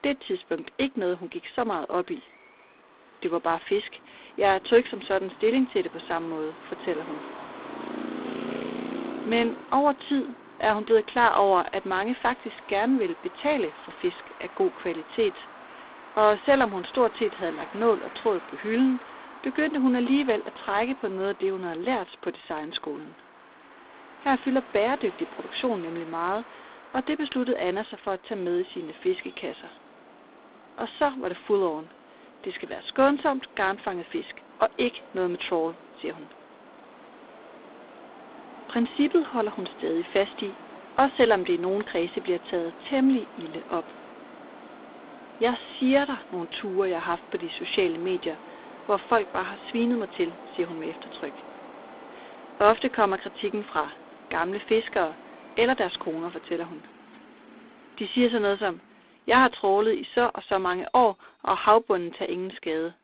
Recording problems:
phone-call audio; poor line; nothing above 3.5 kHz
traffic noise; noticeable; throughout; 20 dB below the speech

